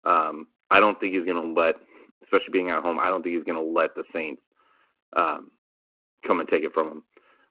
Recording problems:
phone-call audio

